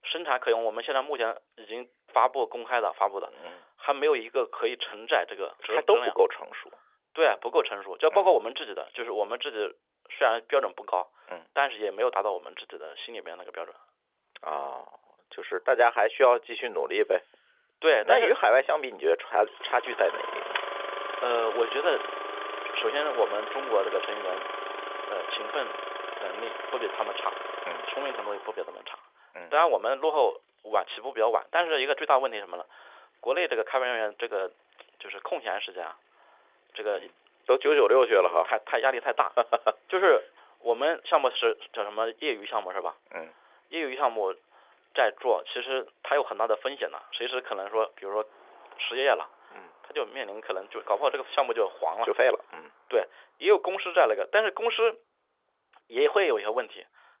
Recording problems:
phone-call audio; nothing above 3.5 kHz
traffic noise; loud; from 14 s on; 8 dB below the speech

